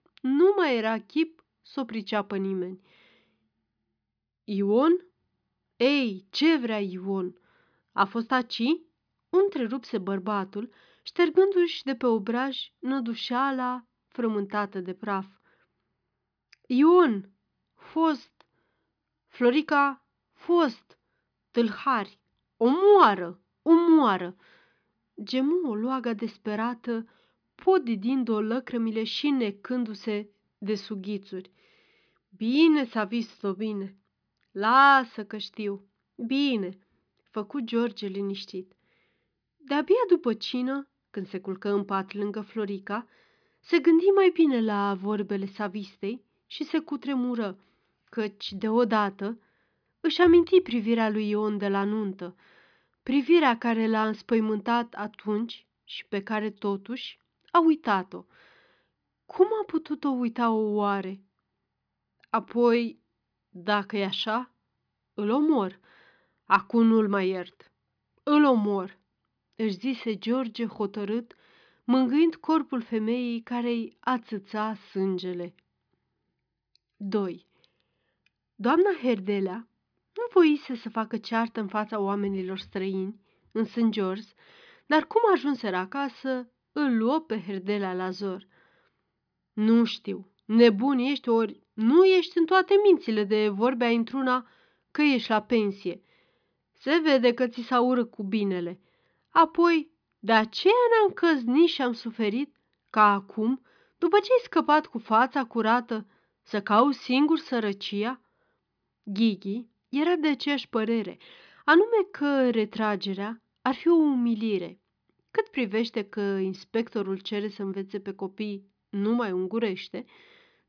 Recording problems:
high frequencies cut off; noticeable; nothing above 5.5 kHz

